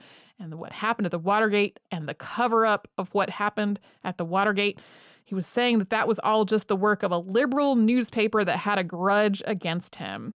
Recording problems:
high frequencies cut off; severe; nothing above 4 kHz

